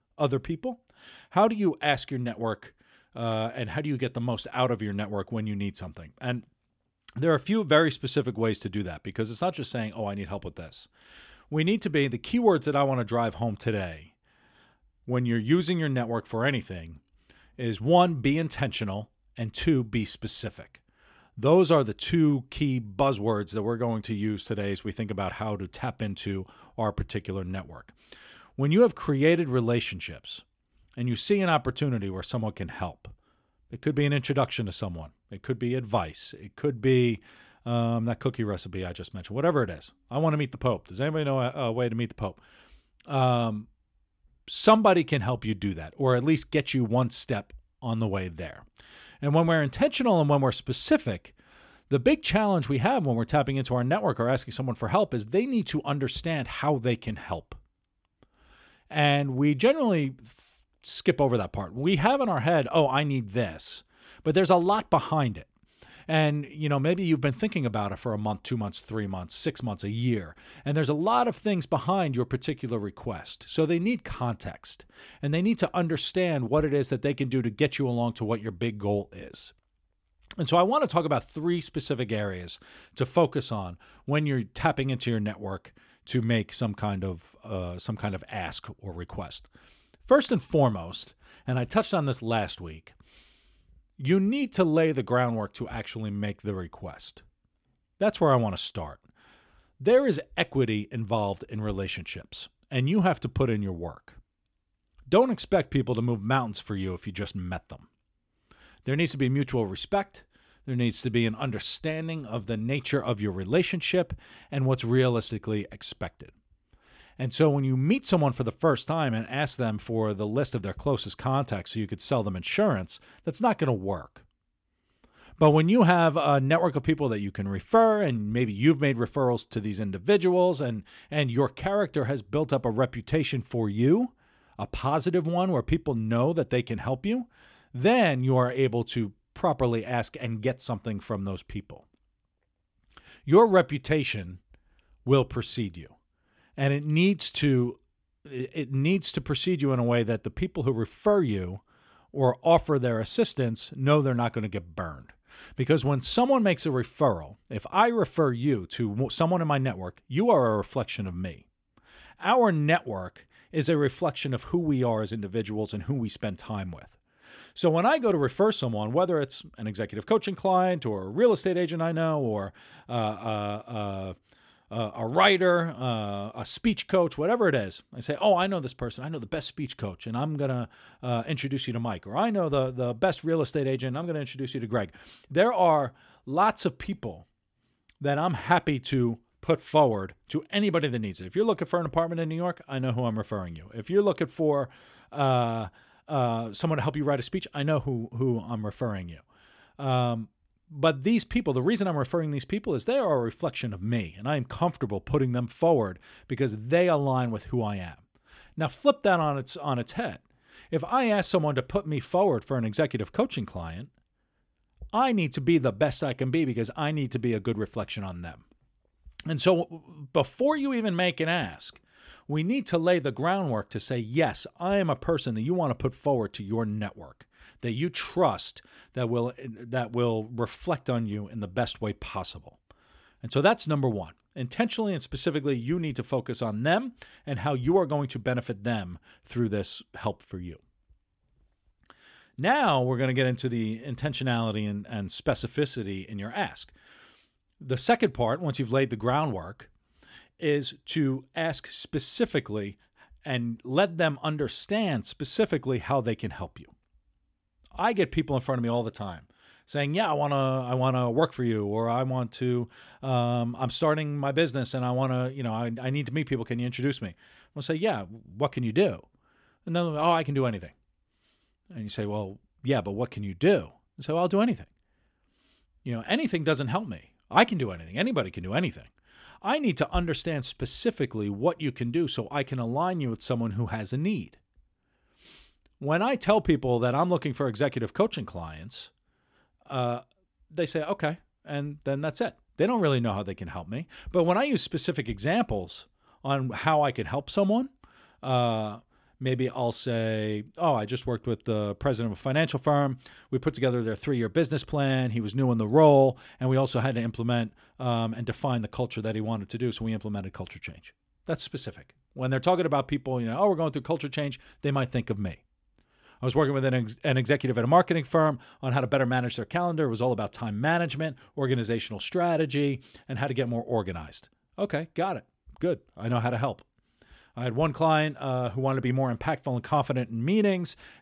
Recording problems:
high frequencies cut off; severe; nothing above 4 kHz

